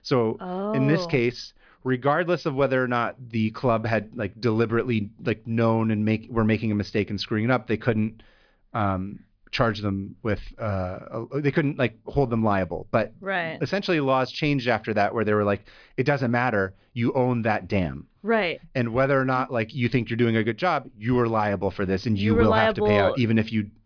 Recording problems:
high frequencies cut off; noticeable; nothing above 5.5 kHz

